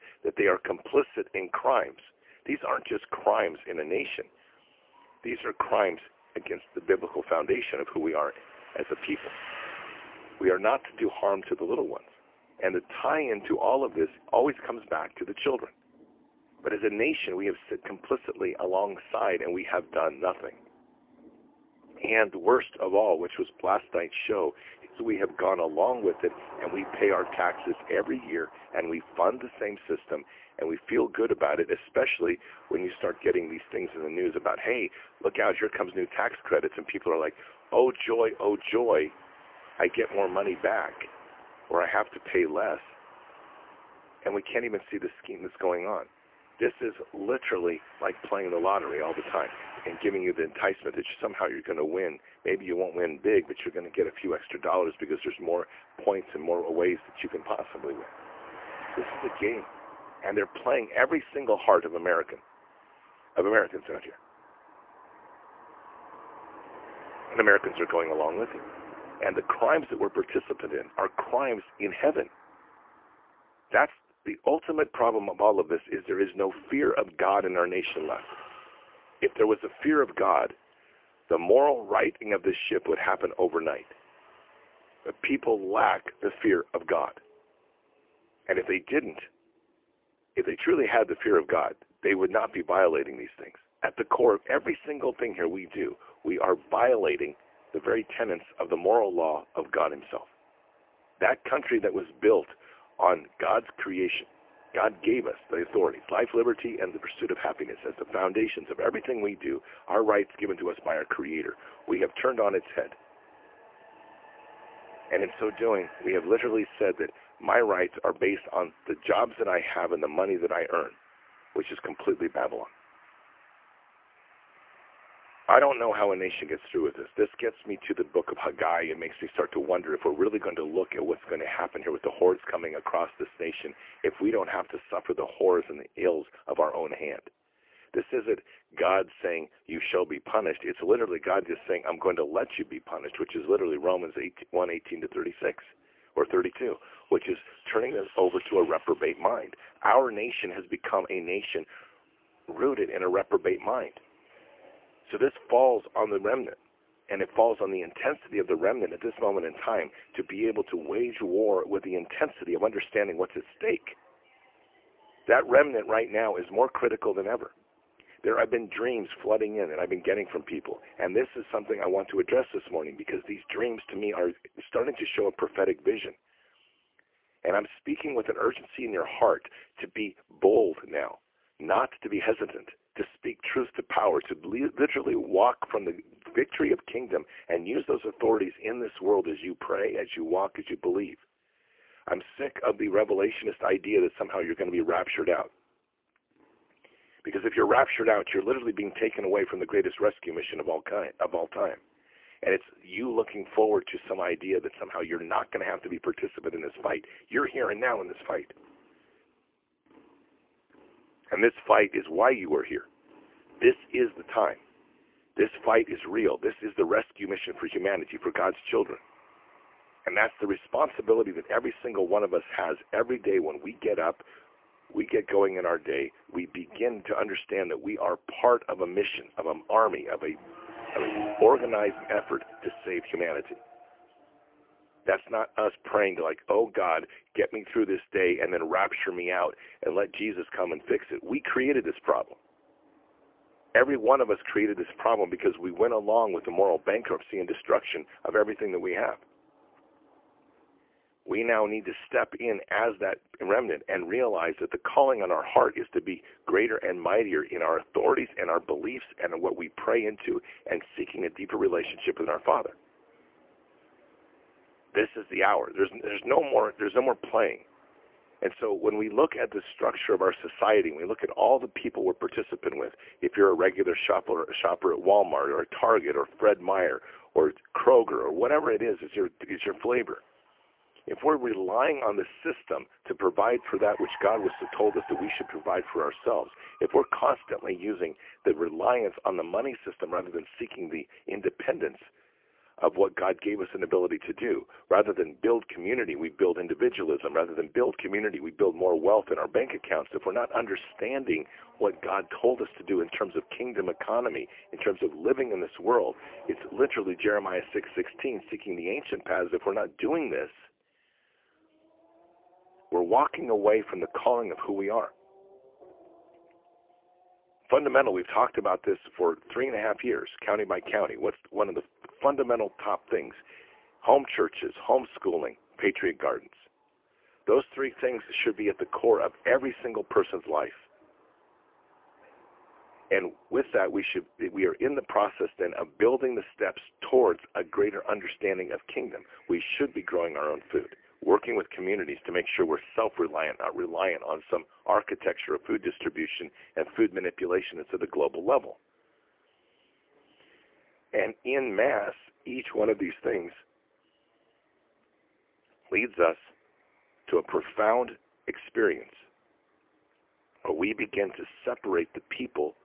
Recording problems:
phone-call audio; poor line; nothing above 3 kHz
traffic noise; faint; throughout; 25 dB below the speech

